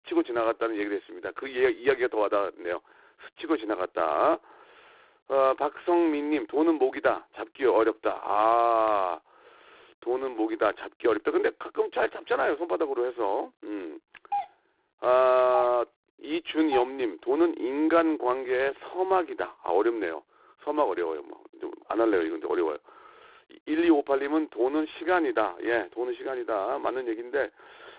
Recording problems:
phone-call audio; poor line; nothing above 4 kHz
doorbell; noticeable; from 14 to 17 s; peak 6 dB below the speech

